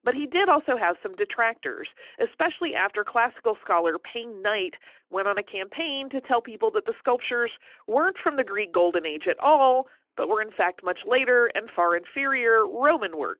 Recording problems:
phone-call audio

